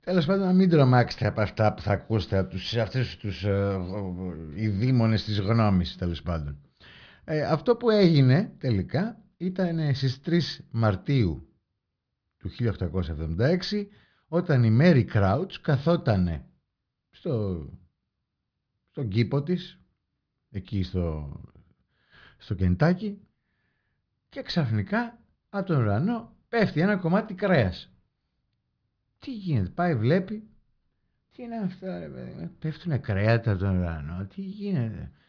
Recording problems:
high frequencies cut off; noticeable; nothing above 5.5 kHz

